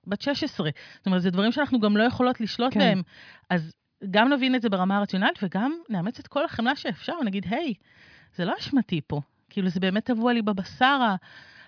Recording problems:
high frequencies cut off; noticeable; nothing above 5.5 kHz

